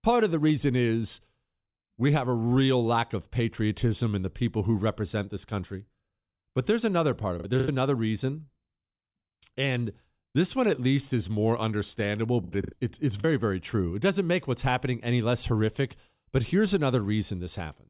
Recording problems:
high frequencies cut off; severe; nothing above 4 kHz
choppy; very; at 7.5 s and at 12 s; 13% of the speech affected

